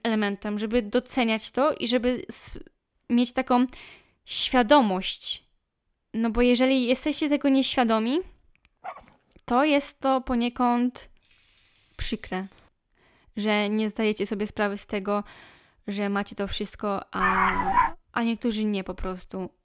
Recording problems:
high frequencies cut off; severe; nothing above 4 kHz
dog barking; faint; at 9 s; peak 15 dB below the speech
jangling keys; very faint; from 11 to 13 s; peak 35 dB below the speech
dog barking; loud; at 17 s; peak 3 dB above the speech

